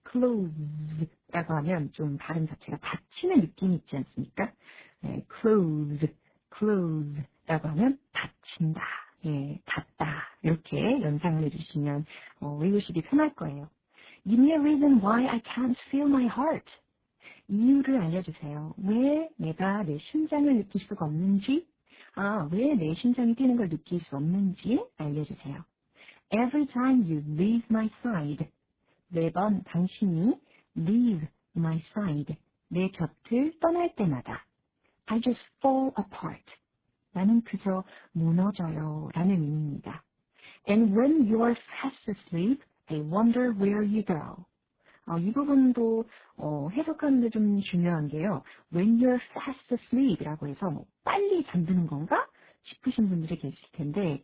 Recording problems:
garbled, watery; badly; nothing above 4 kHz
high frequencies cut off; slight

